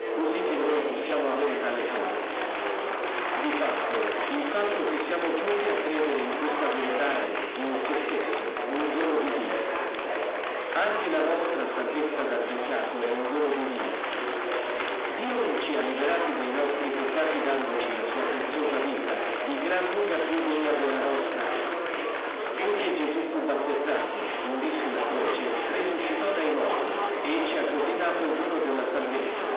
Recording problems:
distortion; heavy; 26% of the sound clipped
off-mic speech; far
room echo; noticeable; dies away in 0.8 s
phone-call audio
murmuring crowd; loud; throughout; 1 dB below the speech

